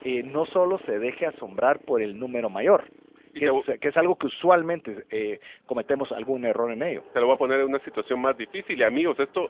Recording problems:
phone-call audio; nothing above 3.5 kHz
traffic noise; faint; throughout; 25 dB below the speech

